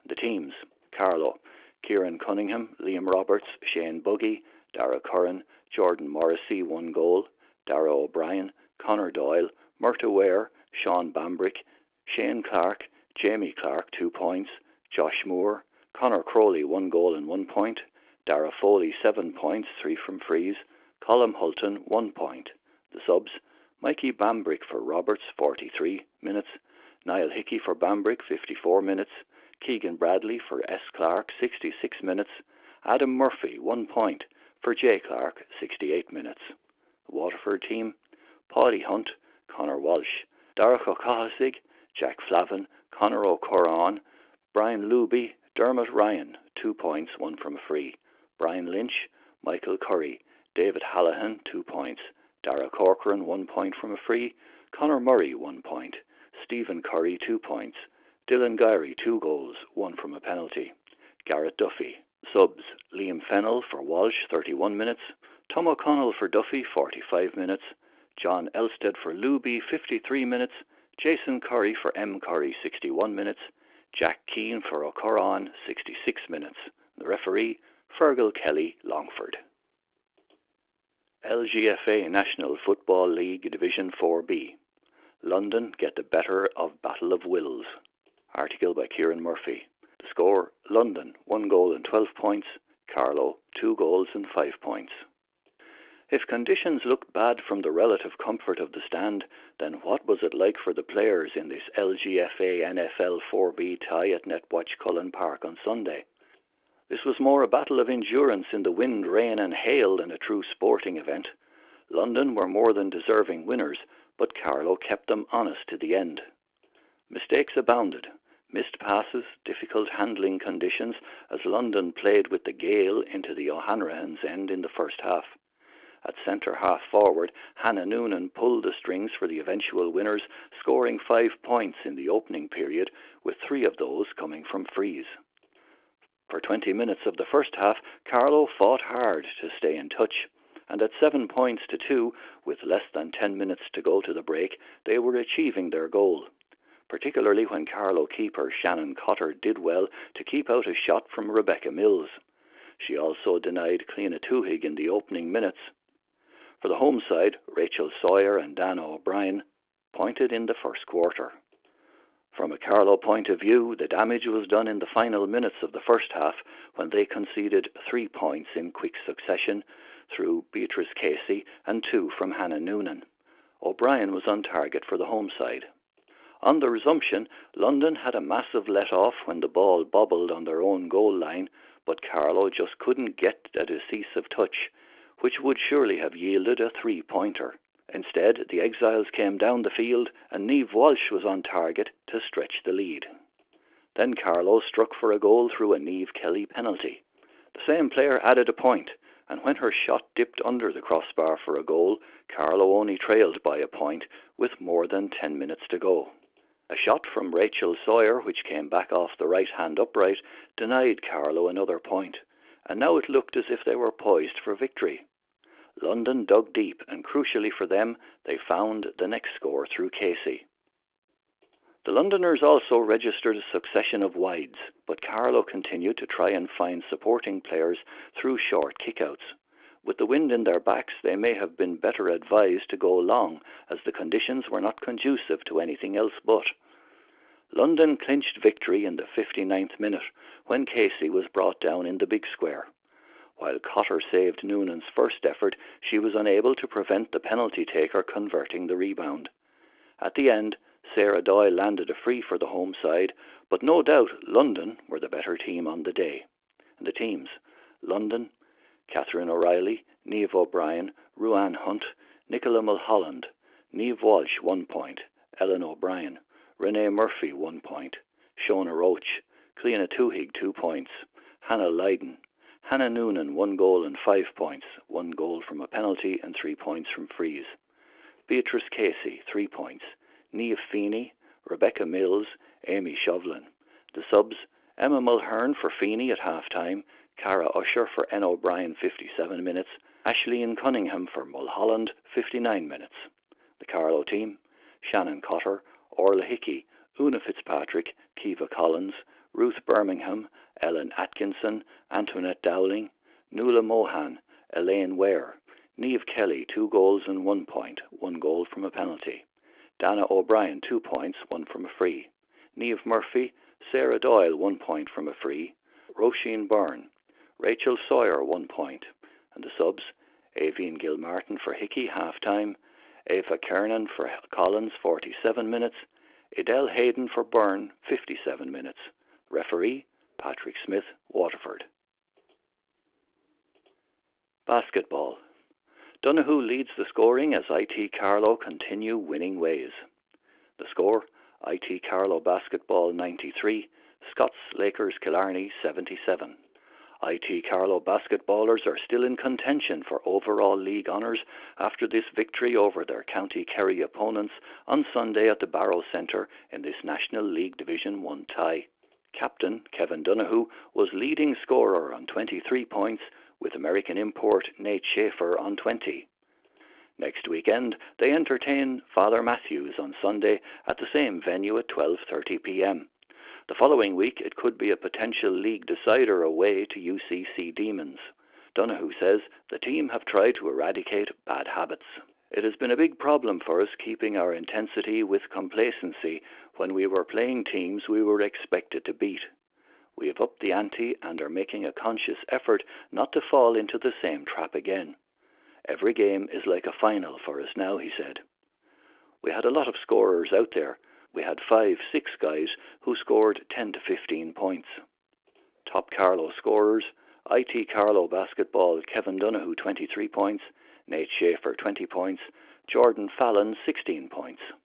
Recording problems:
phone-call audio

